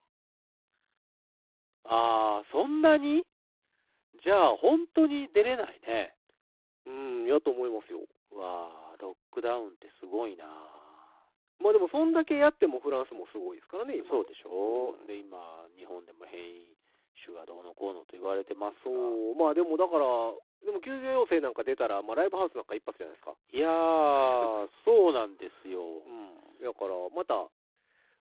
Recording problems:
phone-call audio; poor line; nothing above 3.5 kHz

